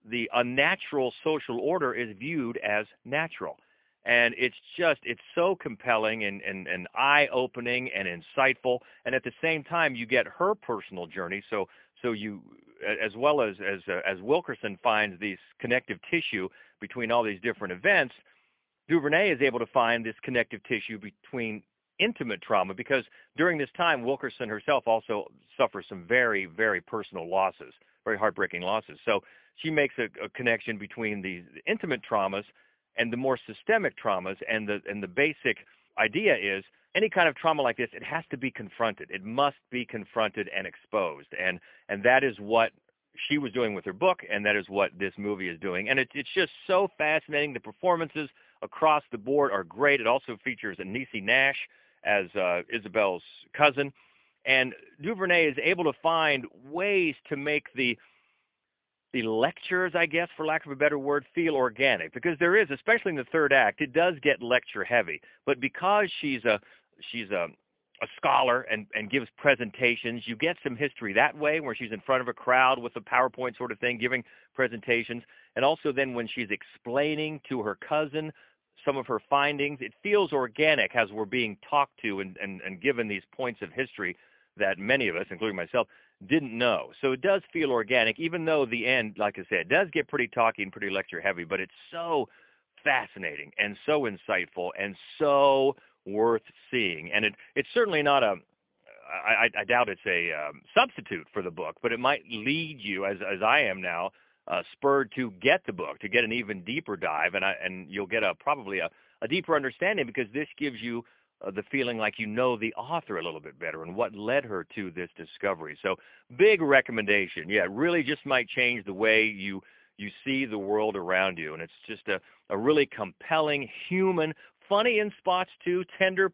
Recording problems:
phone-call audio; poor line; nothing above 3.5 kHz

